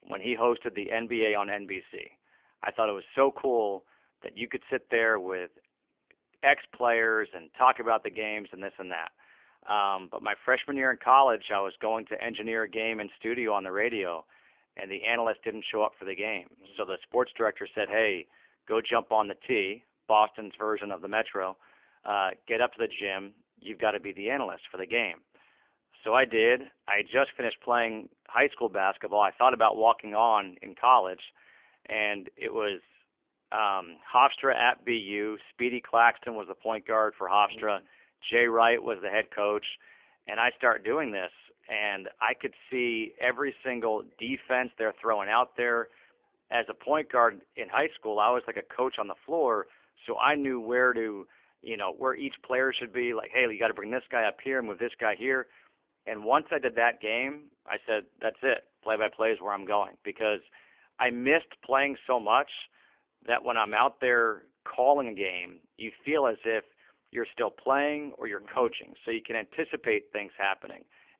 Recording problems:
phone-call audio; poor line; nothing above 3 kHz

